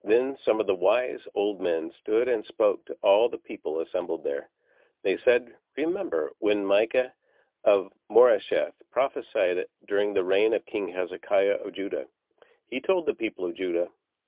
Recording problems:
phone-call audio; poor line; nothing above 3.5 kHz

